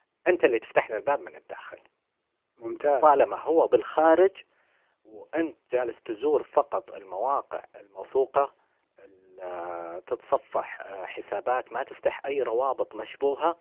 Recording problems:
phone-call audio

